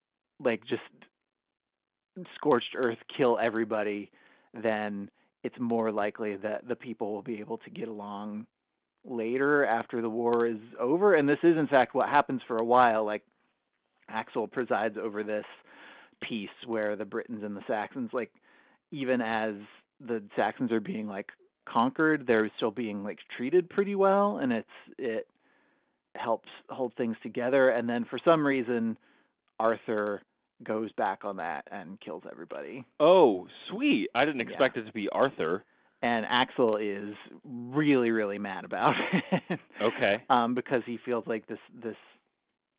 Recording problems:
phone-call audio

